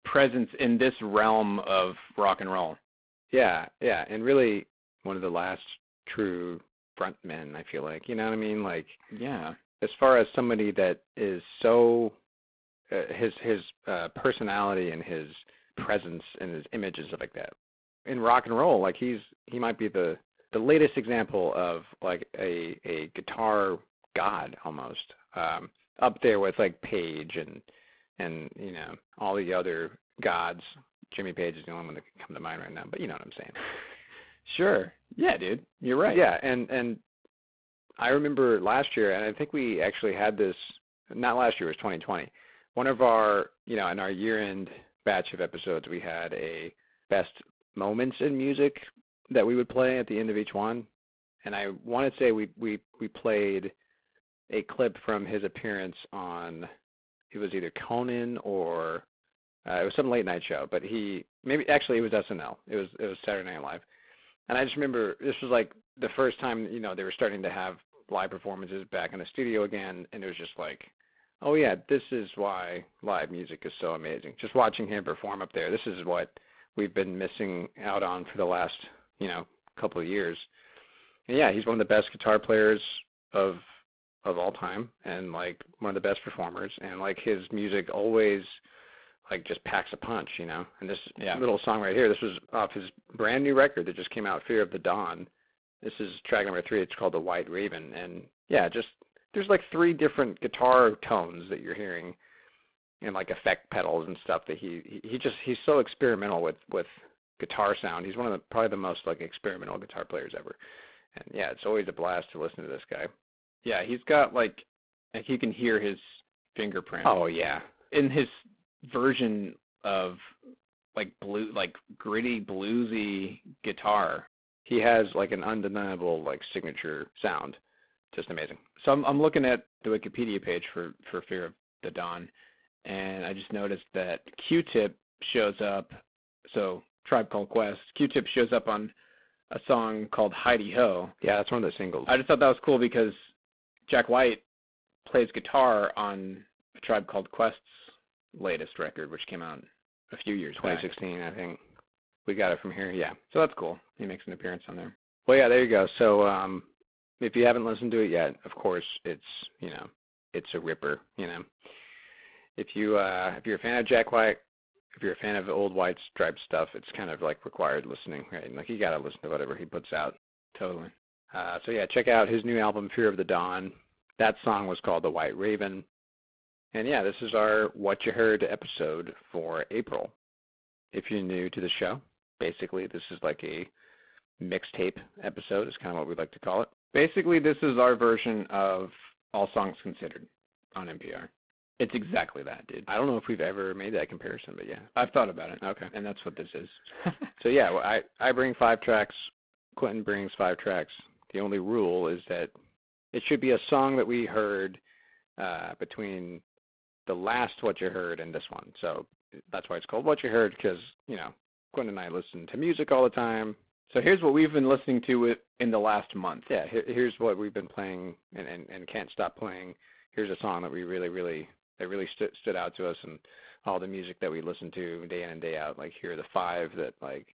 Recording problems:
phone-call audio; poor line; nothing above 4 kHz

